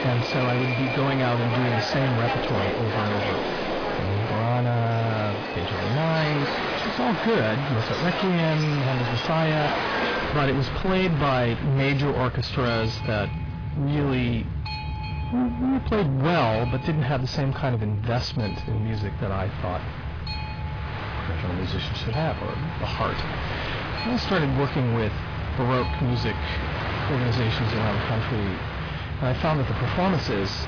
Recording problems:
distortion; heavy; 7 dB below the speech
garbled, watery; badly
high frequencies cut off; noticeable; nothing above 5 kHz
train or aircraft noise; loud; throughout; 4 dB below the speech

